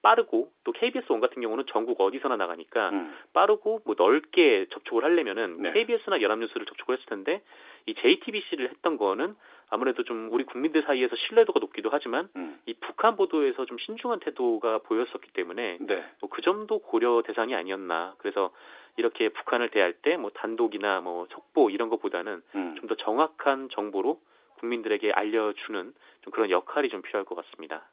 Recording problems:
phone-call audio; nothing above 3.5 kHz

